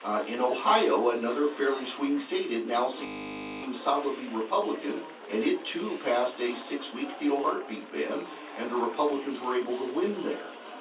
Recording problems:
off-mic speech; far
high frequencies cut off; severe; nothing above 4 kHz
room echo; very slight; dies away in 0.3 s
thin; very slightly; fading below 250 Hz
murmuring crowd; noticeable; throughout; 15 dB below the speech
audio freezing; at 3 s for 0.5 s

